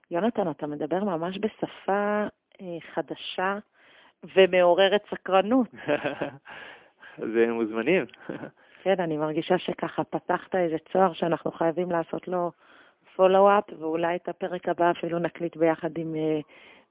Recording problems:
phone-call audio; poor line; nothing above 3.5 kHz

